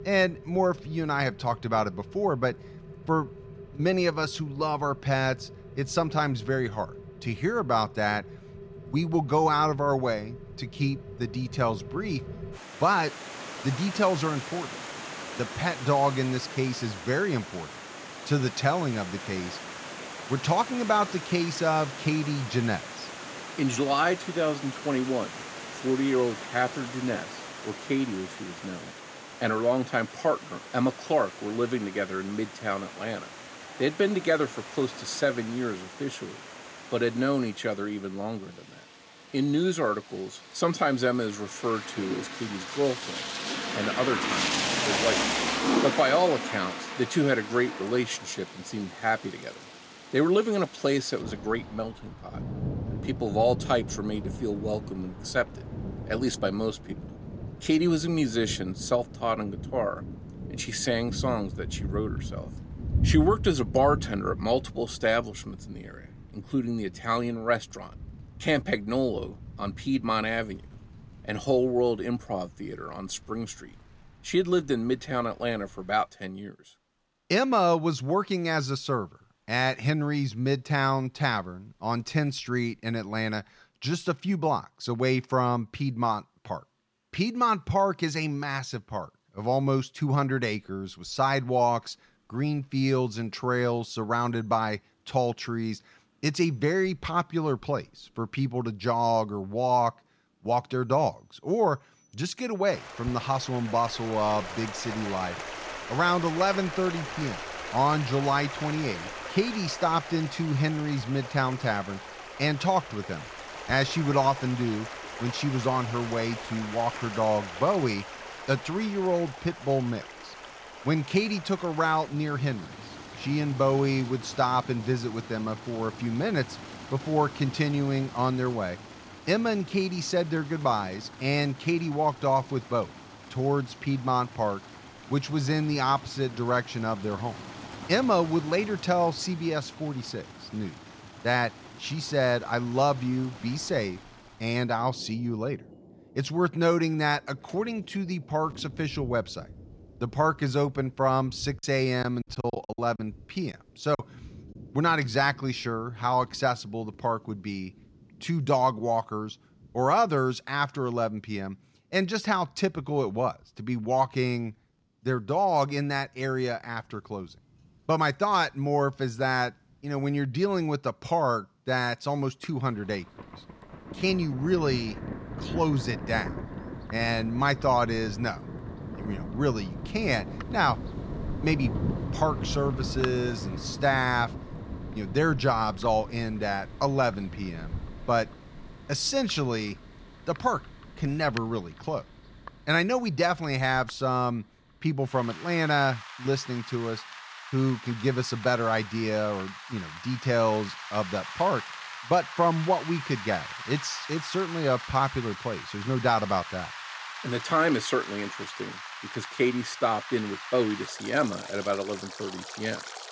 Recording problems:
high frequencies cut off; noticeable; nothing above 8 kHz
rain or running water; loud; throughout; 10 dB below the speech
choppy; very; from 2:32 to 2:34; 12% of the speech affected

